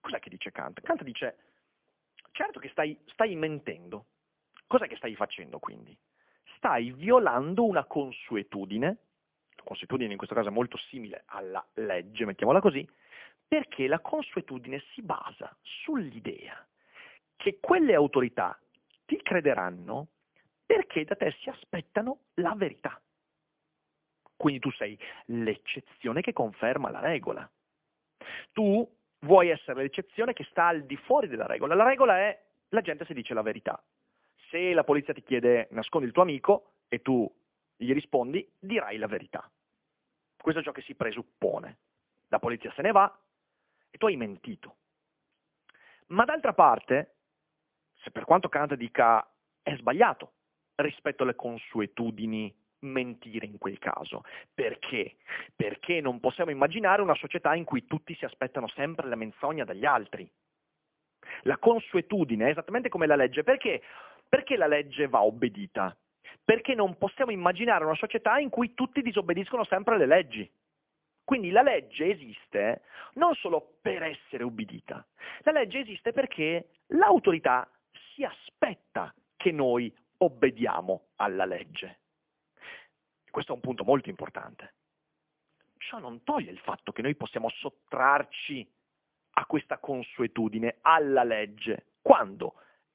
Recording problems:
phone-call audio; poor line; nothing above 3.5 kHz

